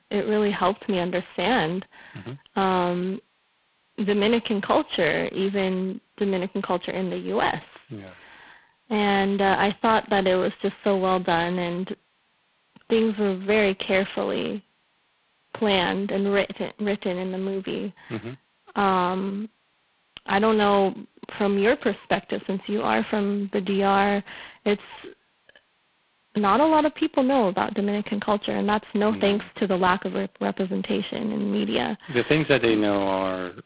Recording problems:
phone-call audio; poor line; nothing above 4 kHz

